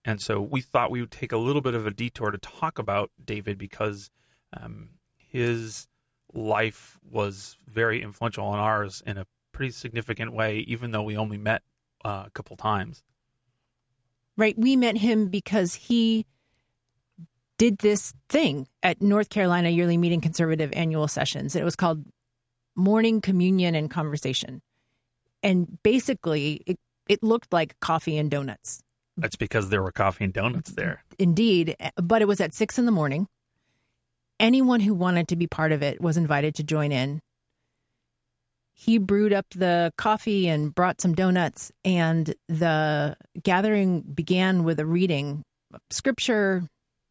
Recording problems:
high frequencies cut off; noticeable; nothing above 8 kHz

